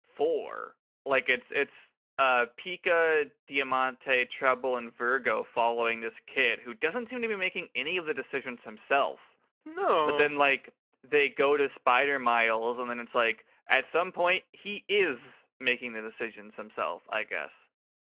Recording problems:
phone-call audio

